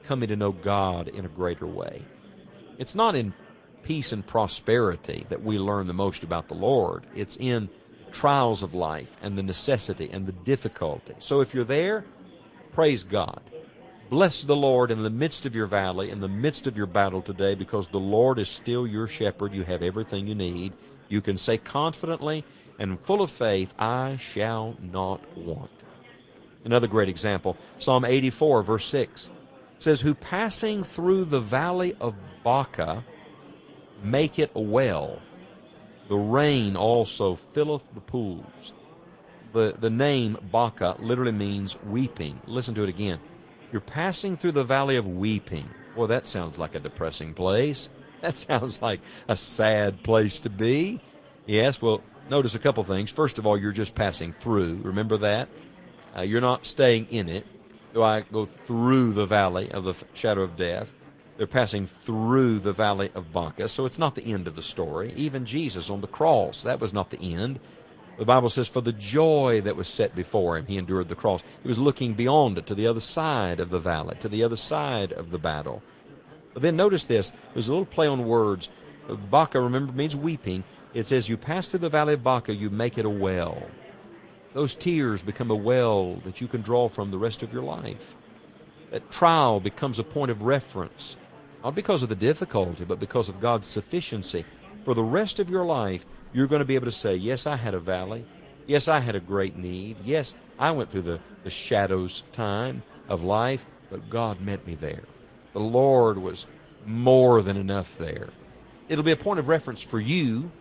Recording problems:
high frequencies cut off; severe; nothing above 4 kHz
garbled, watery; slightly
murmuring crowd; faint; throughout; 25 dB below the speech

